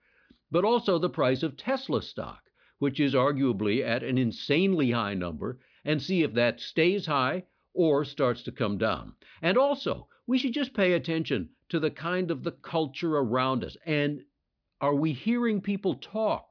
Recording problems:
high frequencies cut off; noticeable; nothing above 5.5 kHz

